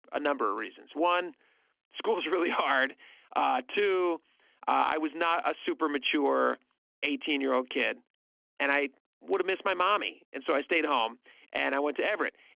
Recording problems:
phone-call audio; nothing above 3.5 kHz

